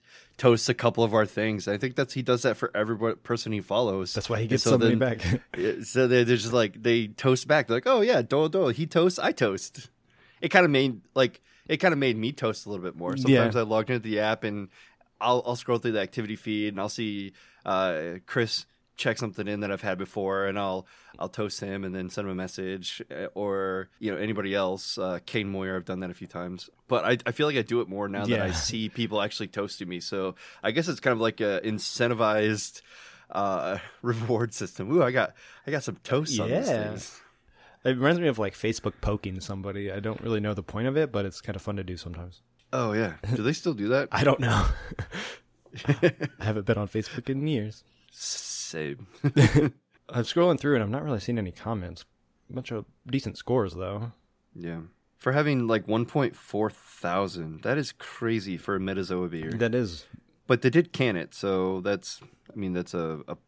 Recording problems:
high frequencies cut off; noticeable; nothing above 8 kHz

